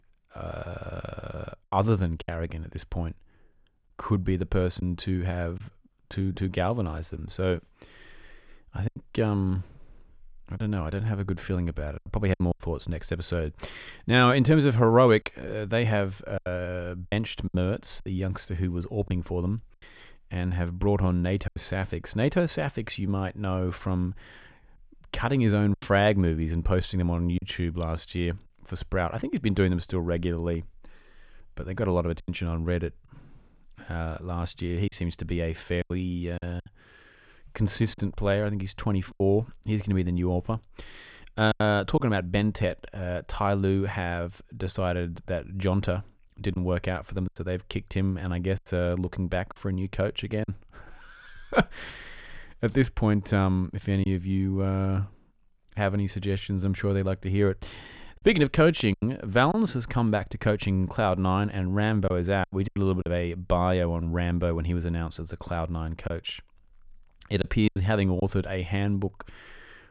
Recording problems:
high frequencies cut off; severe; nothing above 4 kHz
choppy; occasionally; 4% of the speech affected

